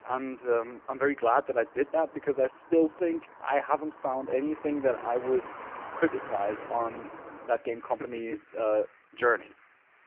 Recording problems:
phone-call audio; poor line
traffic noise; noticeable; throughout; 15 dB below the speech

